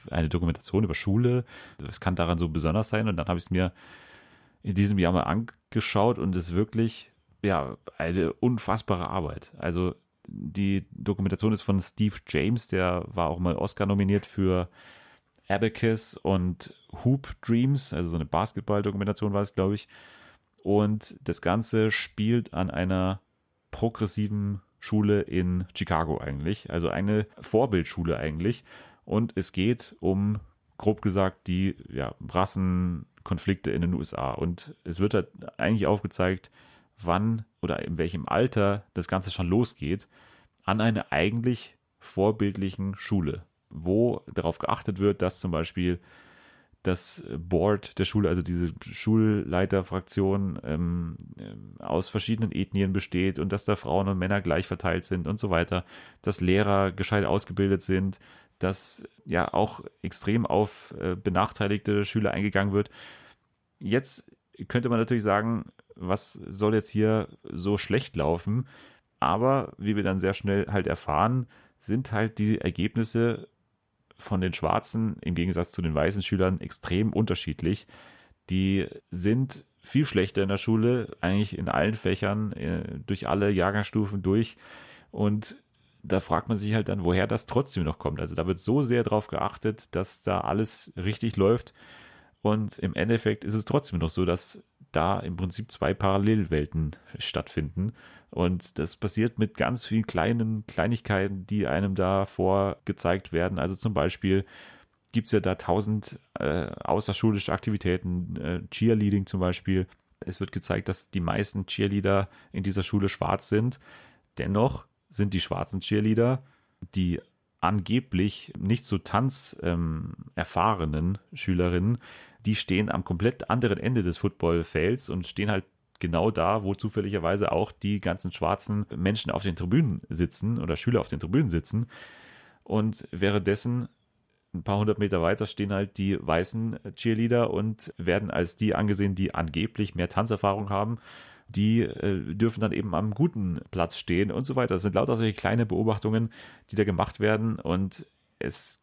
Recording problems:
high frequencies cut off; severe; nothing above 4 kHz

